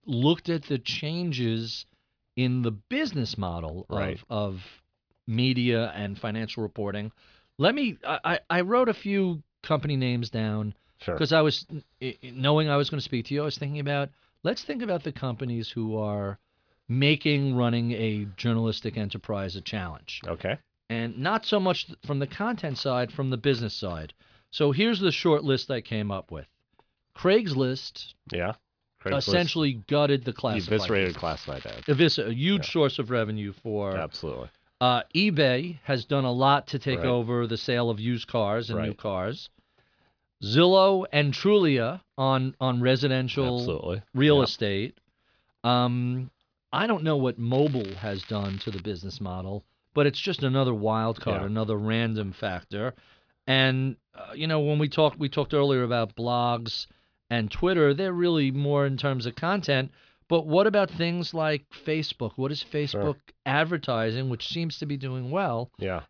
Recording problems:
high frequencies cut off; noticeable; nothing above 5.5 kHz
crackling; noticeable; from 30 to 32 s and from 48 to 49 s; 20 dB below the speech

